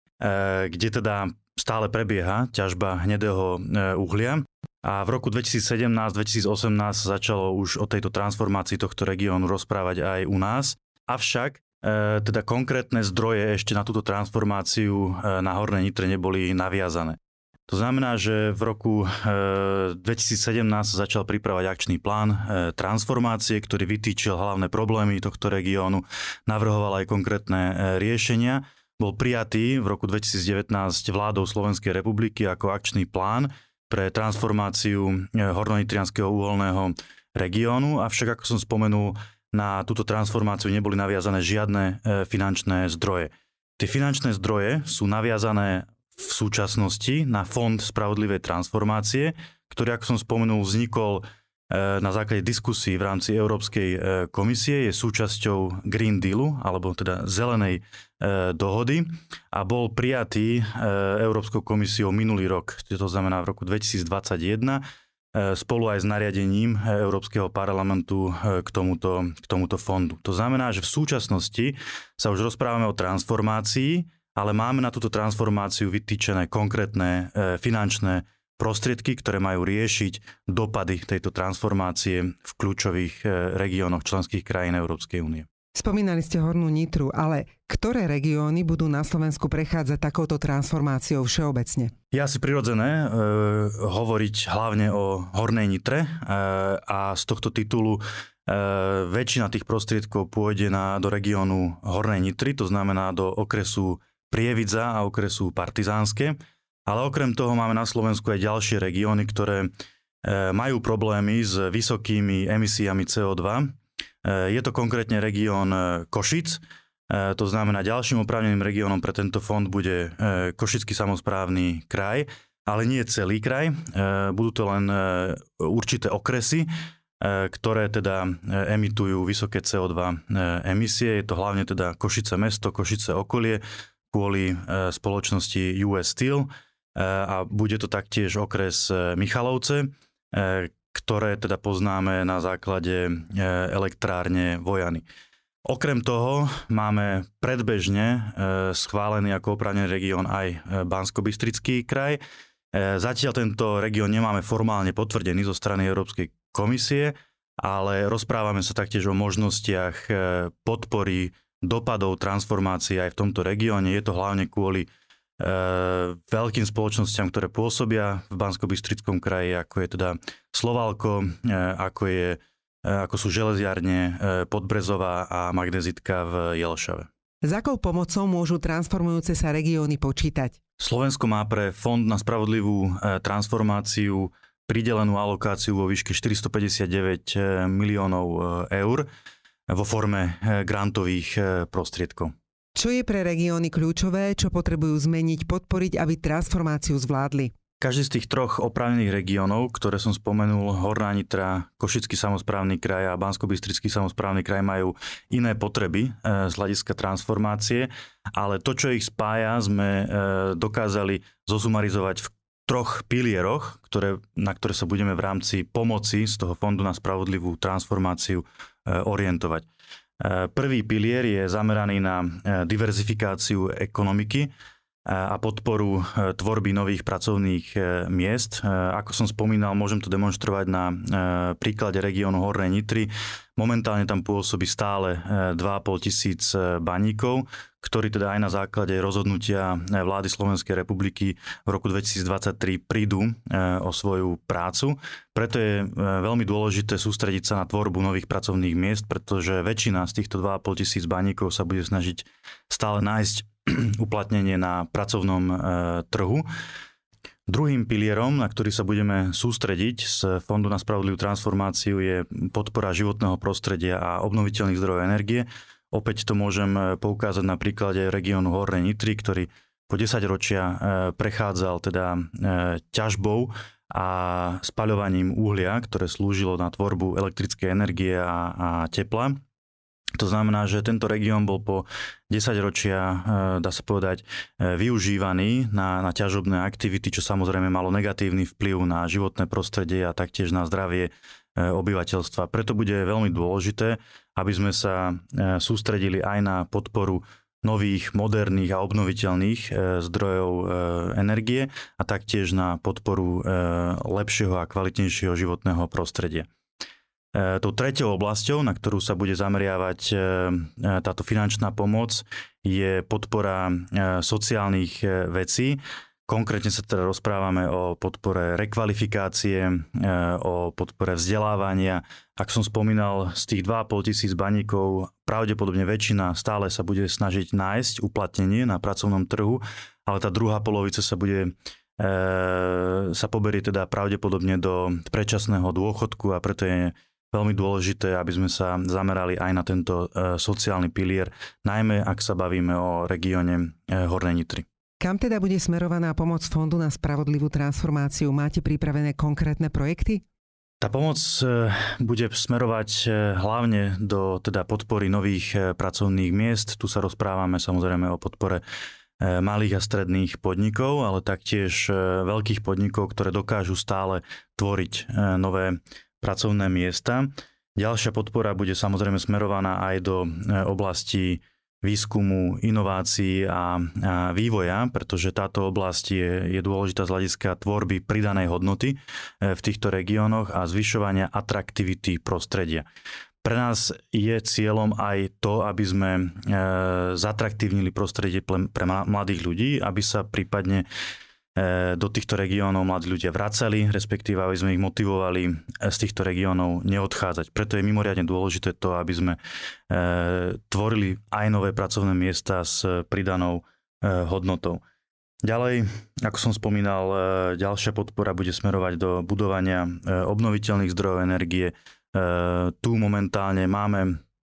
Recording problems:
high frequencies cut off; noticeable; nothing above 8 kHz
squashed, flat; somewhat

